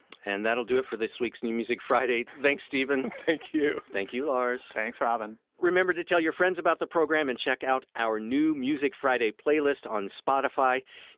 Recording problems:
phone-call audio

